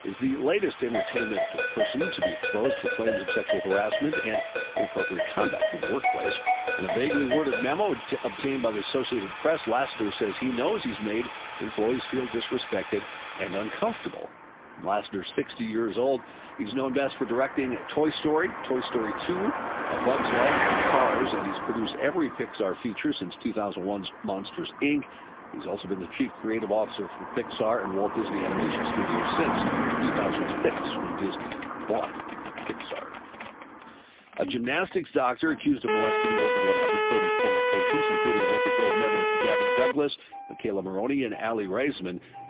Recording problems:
phone-call audio; poor line; nothing above 3.5 kHz
traffic noise; loud; throughout; 4 dB below the speech
phone ringing; loud; from 1 to 7.5 s; peak 3 dB above the speech
keyboard typing; faint; from 28 to 35 s; peak 10 dB below the speech
siren; loud; from 36 to 40 s; peak 6 dB above the speech

